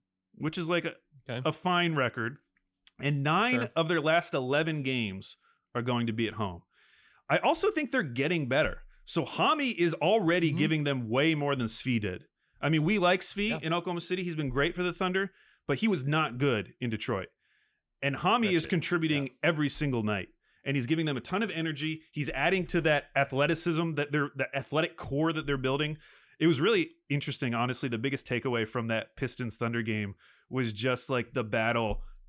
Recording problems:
high frequencies cut off; severe; nothing above 4 kHz

